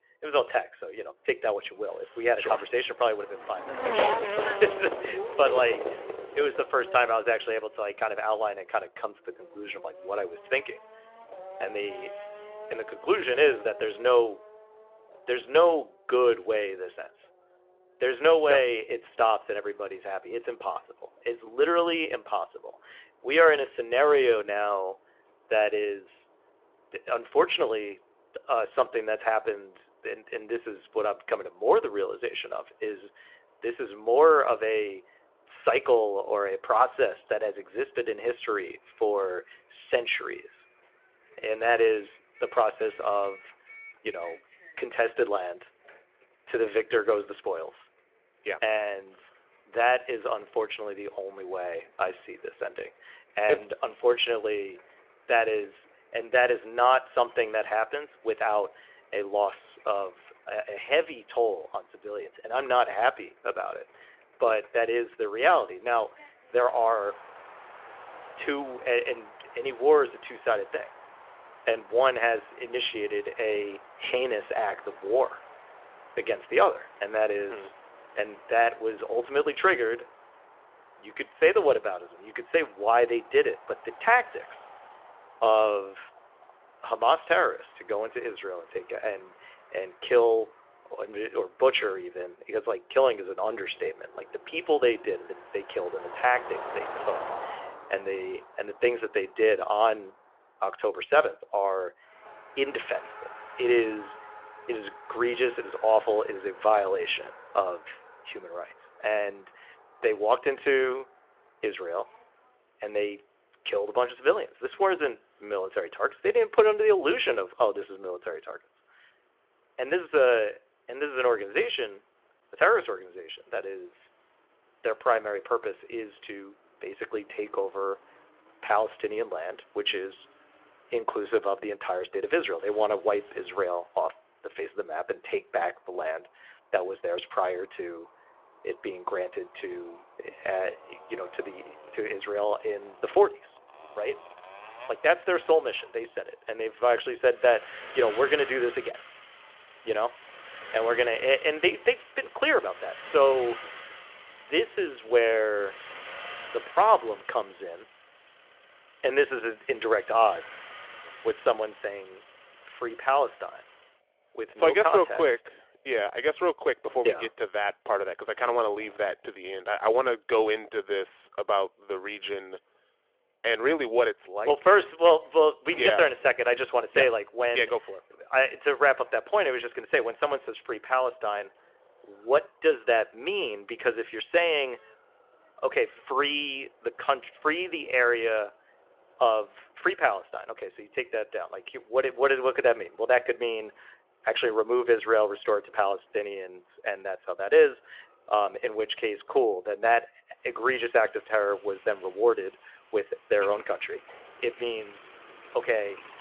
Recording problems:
phone-call audio
traffic noise; noticeable; throughout; 15 dB below the speech

